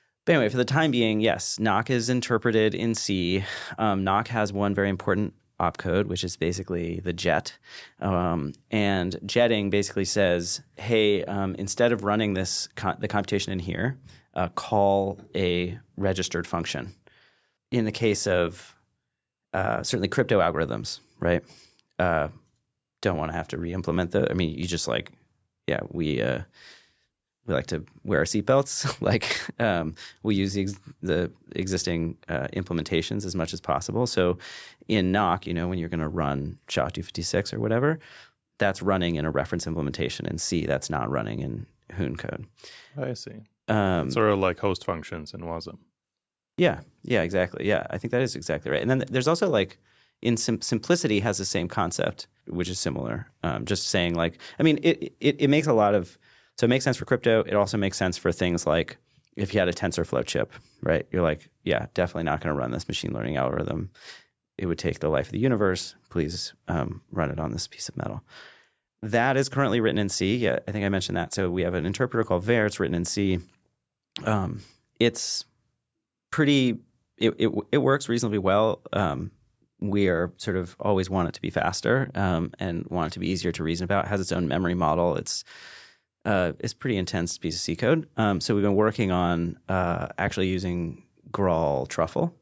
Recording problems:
high frequencies cut off; noticeable; nothing above 8 kHz

